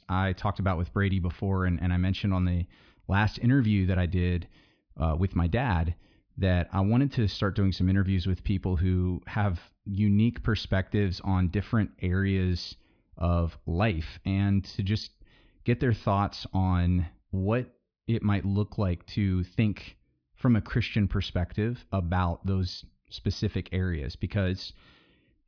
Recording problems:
high frequencies cut off; noticeable; nothing above 5.5 kHz

